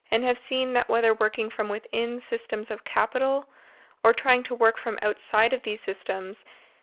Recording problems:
phone-call audio

